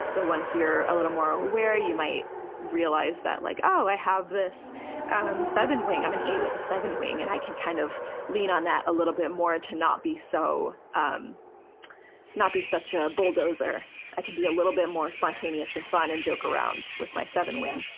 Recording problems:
phone-call audio; poor line; nothing above 3 kHz
traffic noise; loud; throughout; 7 dB below the speech

